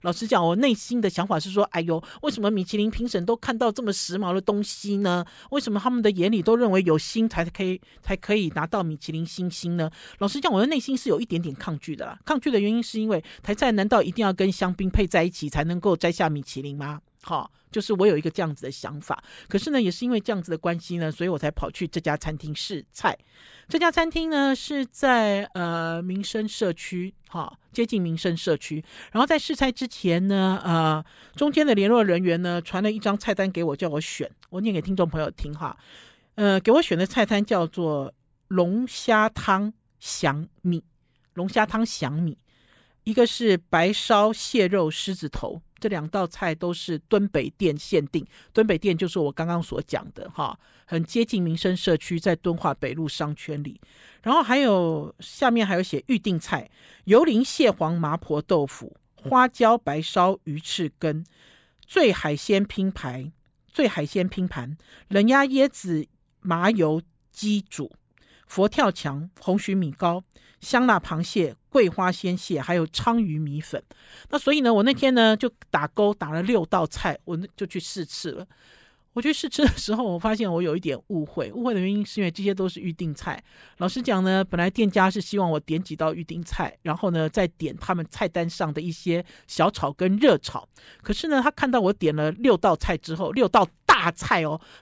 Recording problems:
high frequencies cut off; noticeable; nothing above 8 kHz

